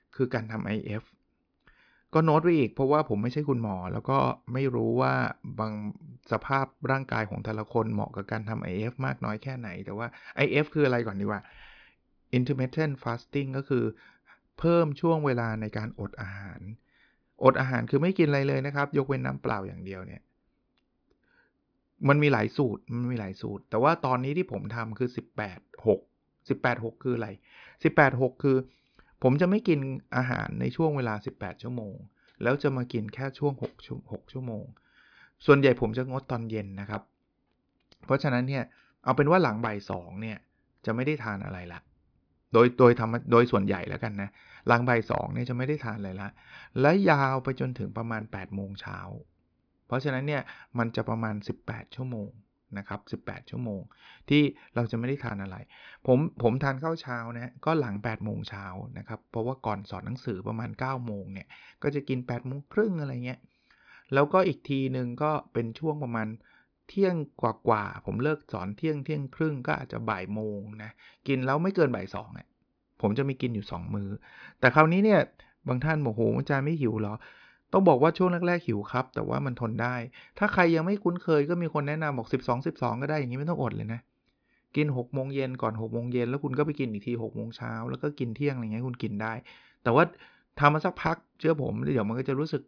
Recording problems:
high frequencies cut off; noticeable; nothing above 5.5 kHz

